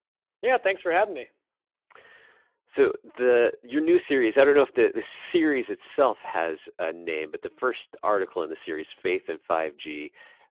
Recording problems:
muffled; very; fading above 3 kHz
phone-call audio

